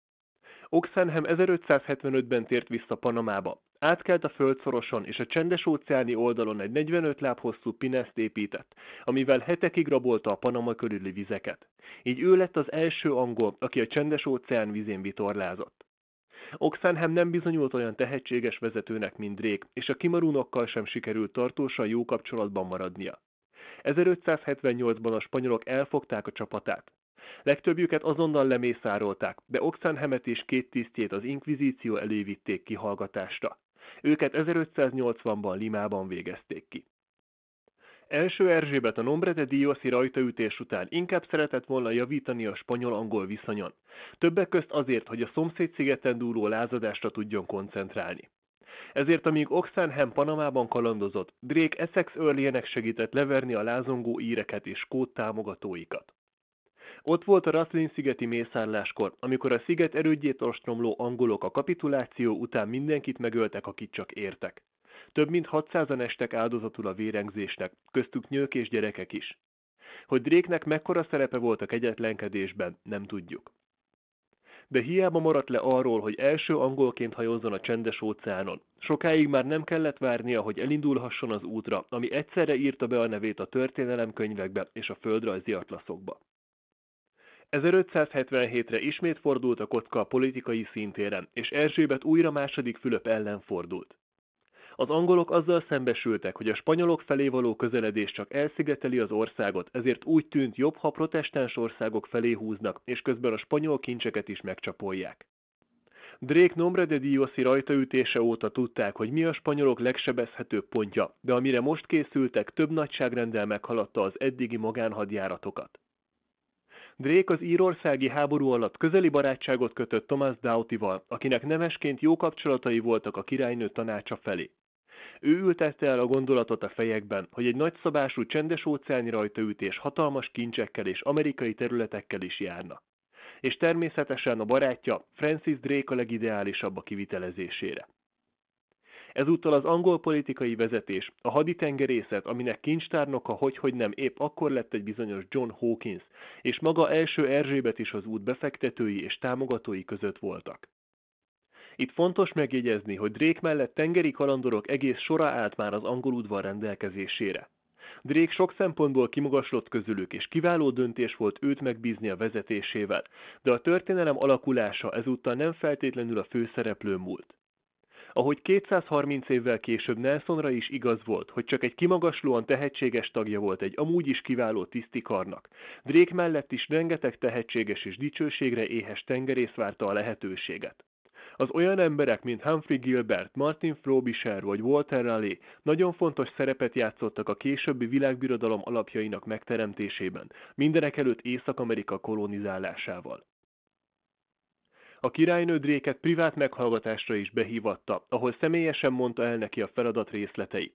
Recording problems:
phone-call audio

